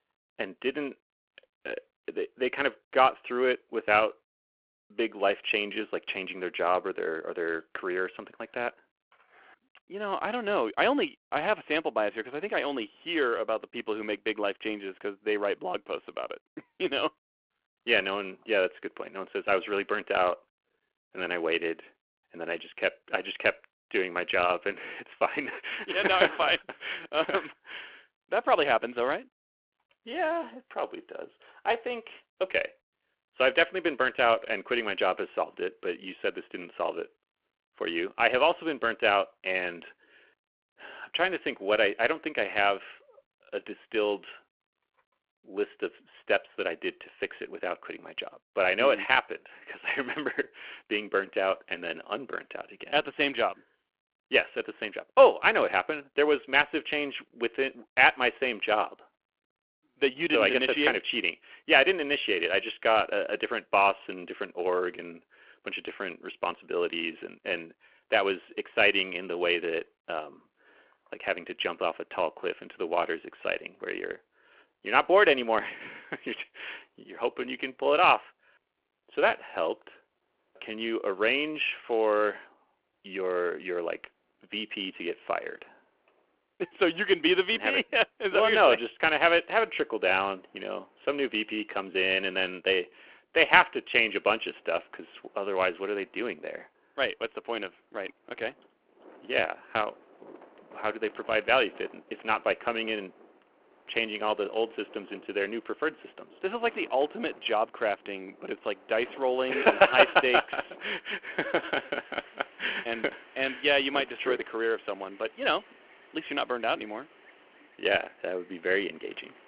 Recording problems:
phone-call audio
wind in the background; faint; throughout; 25 dB below the speech

